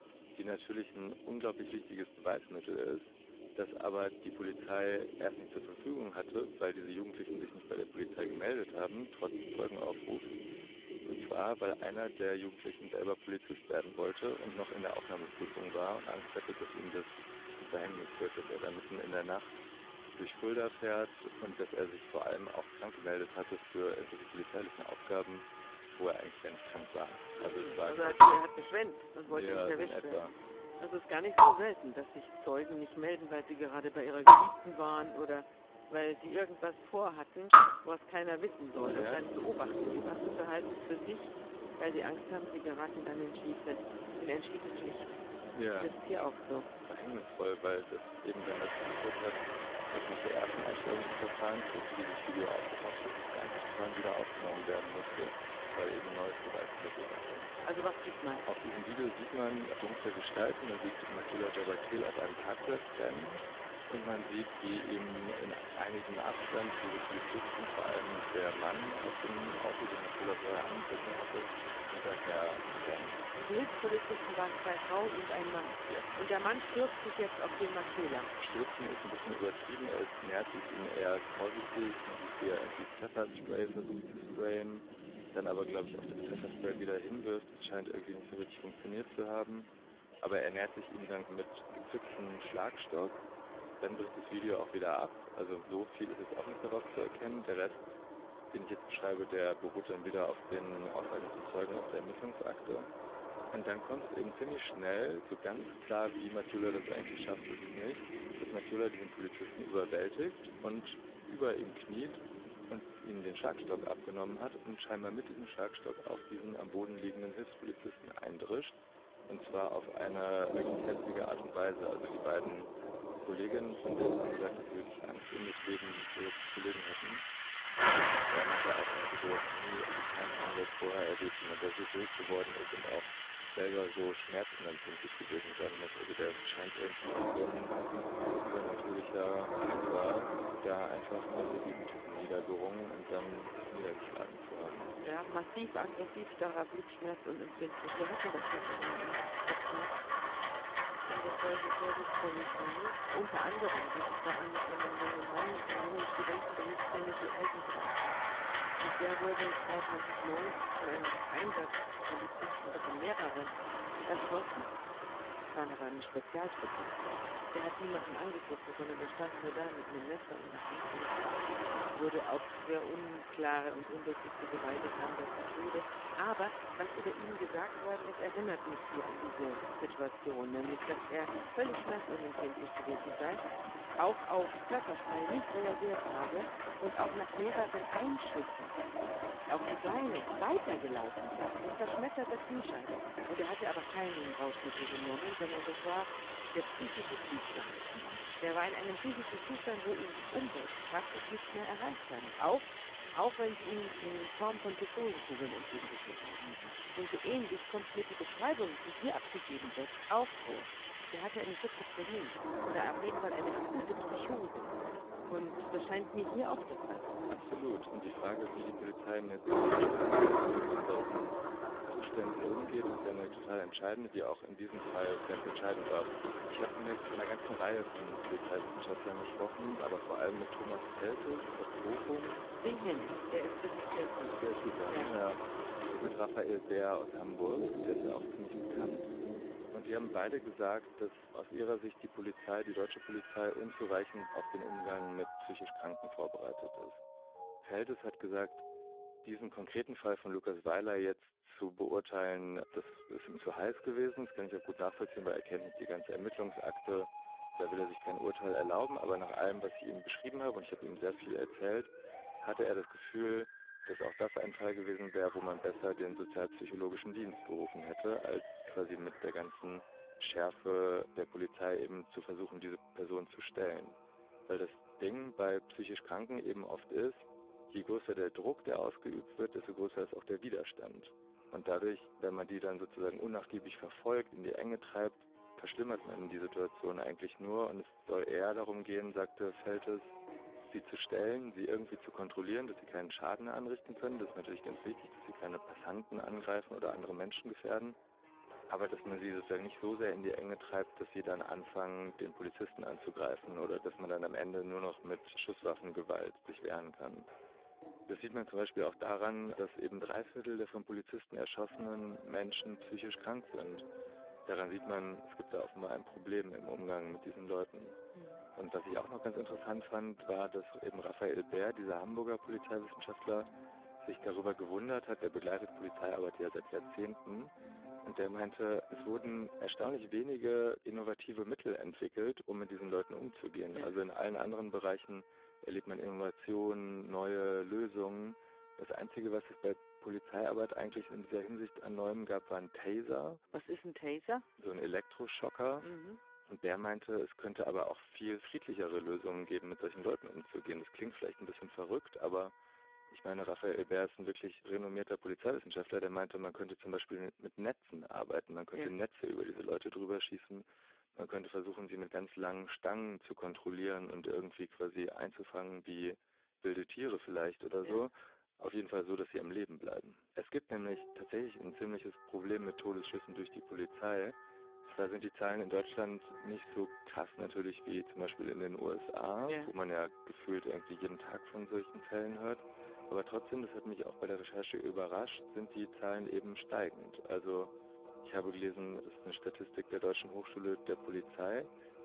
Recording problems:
phone-call audio; poor line
rain or running water; very loud; until 4:05; 4 dB above the speech
background music; noticeable; throughout; 10 dB below the speech

